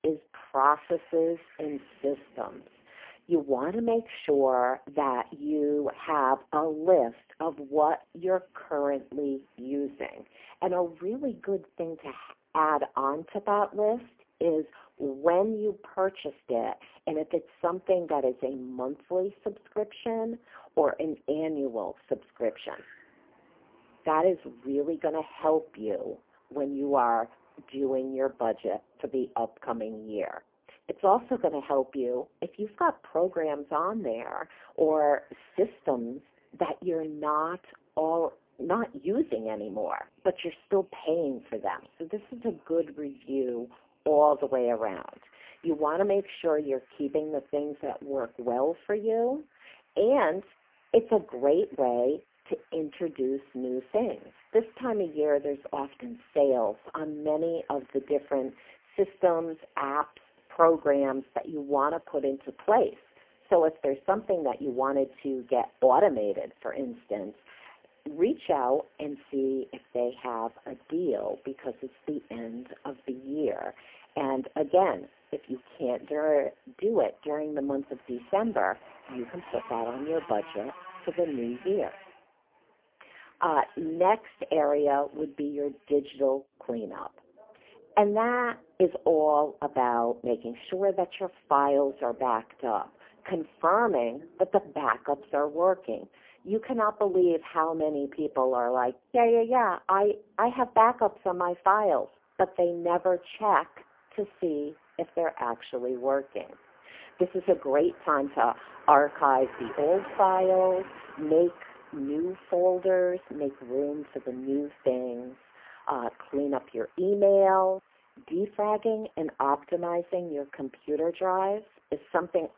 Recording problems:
phone-call audio; poor line; nothing above 3 kHz
traffic noise; faint; throughout; 25 dB below the speech

